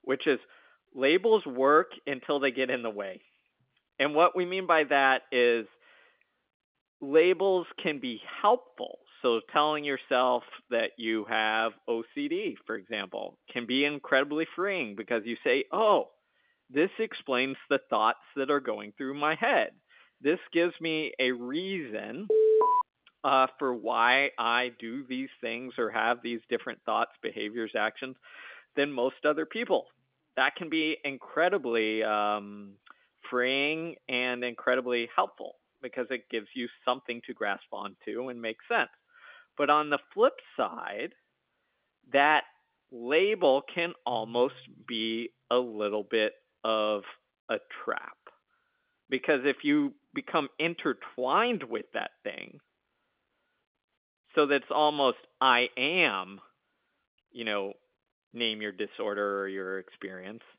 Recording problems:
phone-call audio; nothing above 3.5 kHz
alarm; loud; at 22 s; peak 6 dB above the speech

